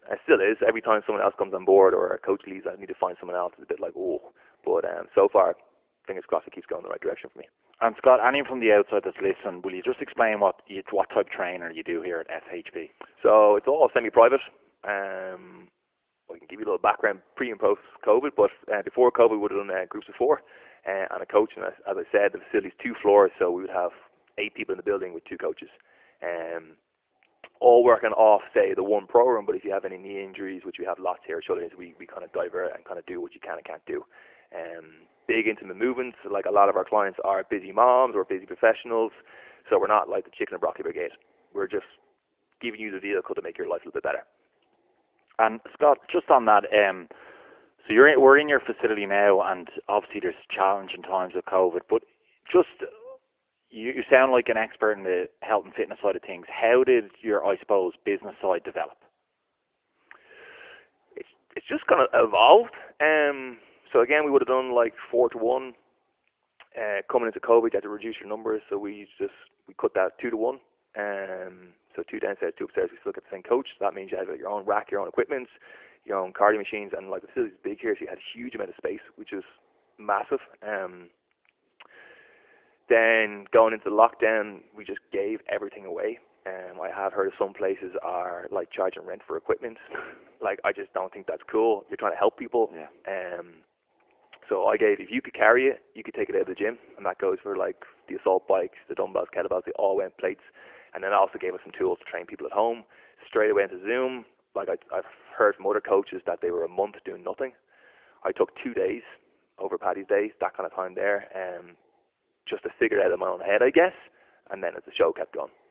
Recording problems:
phone-call audio; nothing above 3 kHz

